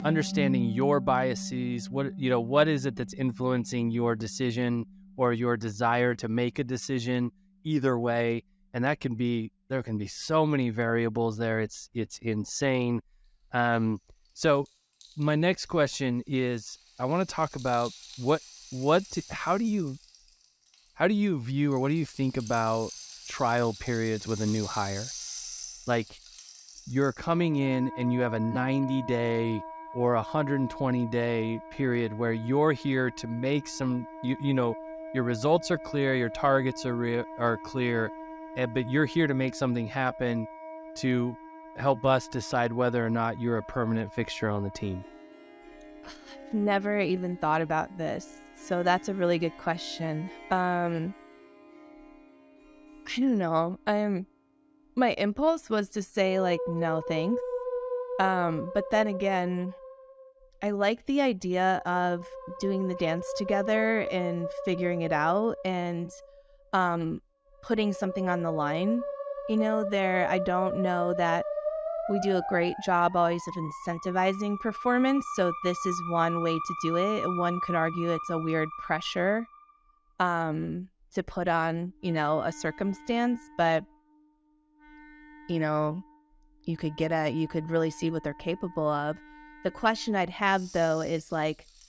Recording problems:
high frequencies cut off; noticeable; nothing above 8 kHz
background music; noticeable; throughout; 10 dB below the speech

